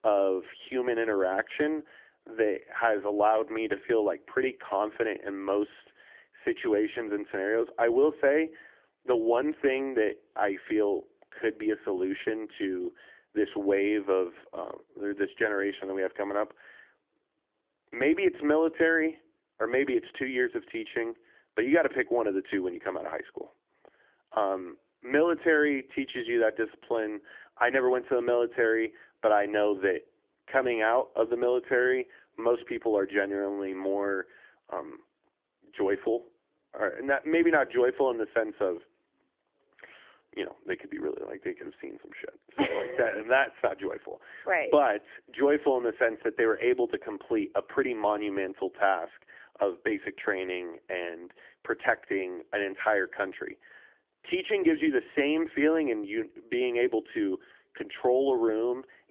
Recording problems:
phone-call audio; nothing above 3.5 kHz

